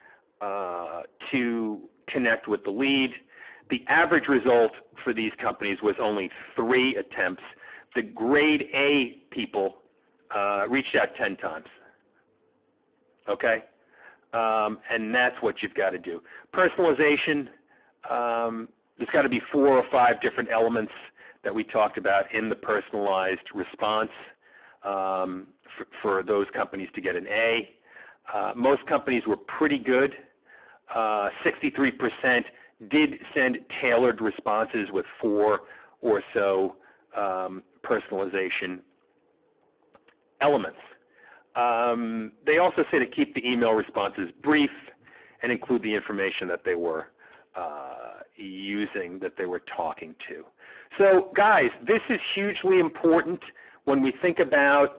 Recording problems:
phone-call audio; poor line
distortion; heavy; 6 dB below the speech

